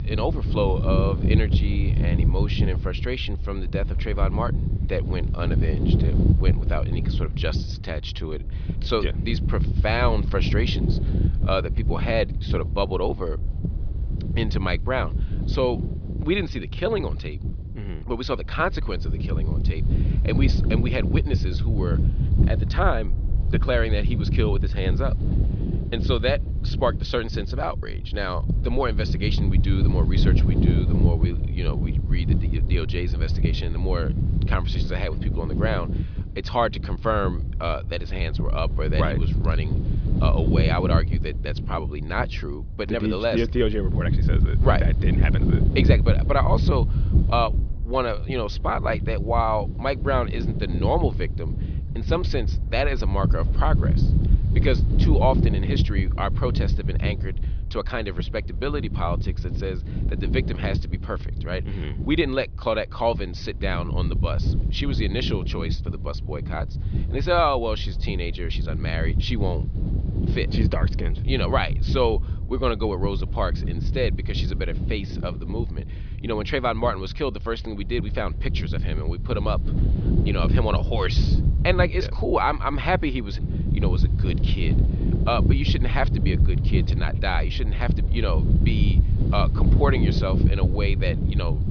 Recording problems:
high frequencies cut off; noticeable; nothing above 5.5 kHz
wind noise on the microphone; heavy; 9 dB below the speech

